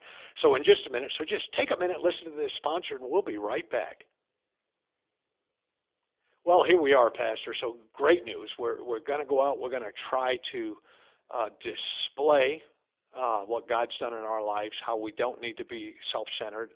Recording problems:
phone-call audio; nothing above 3.5 kHz

